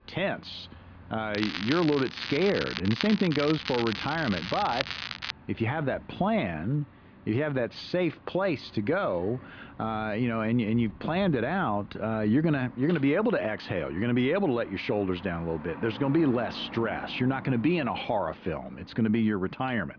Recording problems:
high frequencies cut off; noticeable; nothing above 5.5 kHz
muffled; very slightly; fading above 2.5 kHz
crackling; loud; from 1.5 to 5.5 s; 6 dB below the speech
traffic noise; noticeable; throughout; 20 dB below the speech

